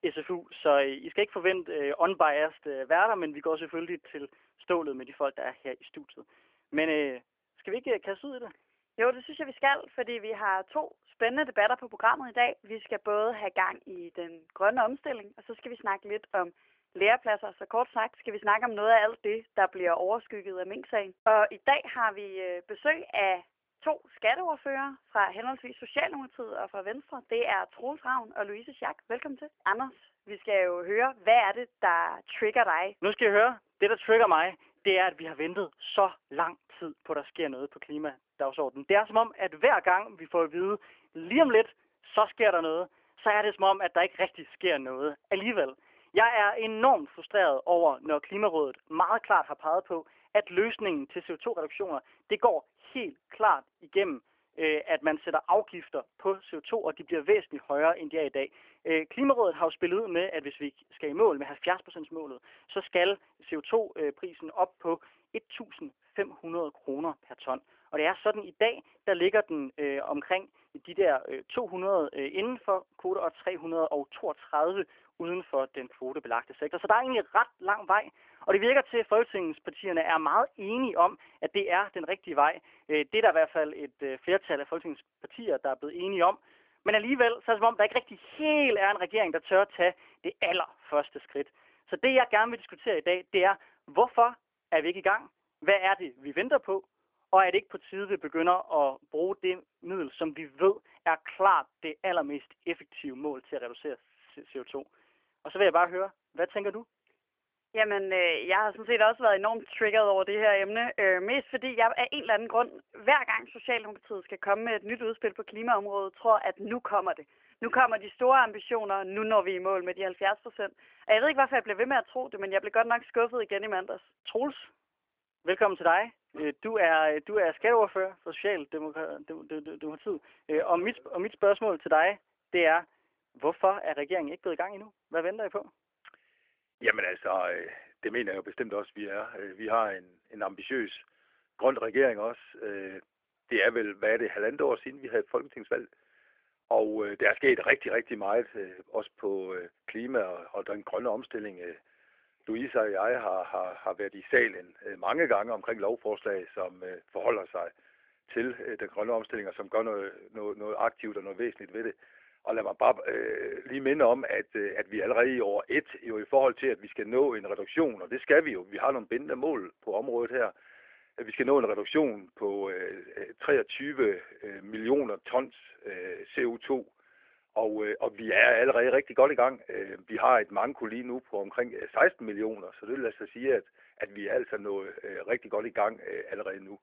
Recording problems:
phone-call audio; nothing above 3 kHz
muffled; very slightly; fading above 2.5 kHz

